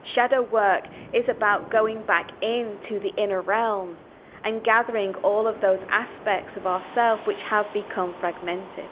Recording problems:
phone-call audio; nothing above 3.5 kHz
wind in the background; noticeable; throughout; 20 dB below the speech

